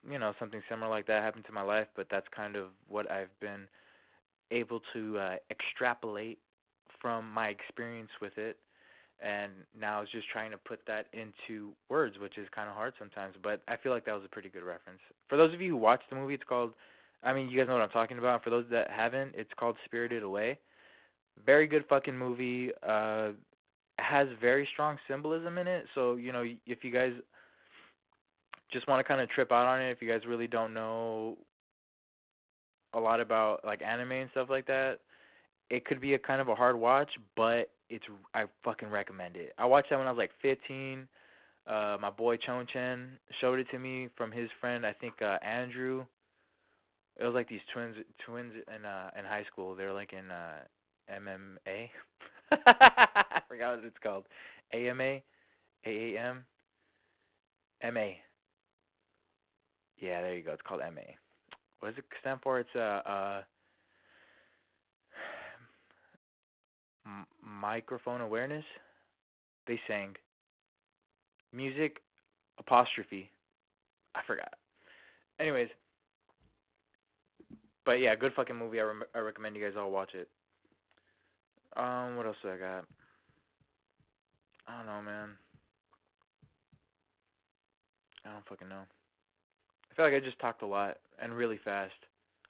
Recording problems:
phone-call audio

